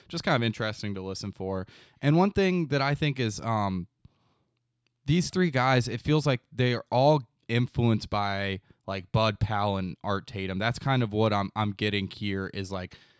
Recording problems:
high frequencies cut off; noticeable; nothing above 8 kHz

